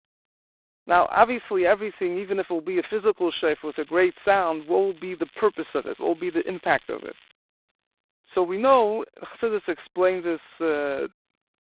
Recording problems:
phone-call audio; poor line; nothing above 4 kHz
crackling; faint; from 3.5 to 7.5 s; 30 dB below the speech

